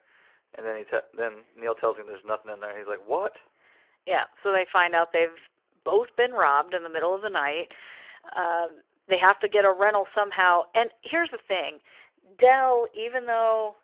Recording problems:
phone-call audio

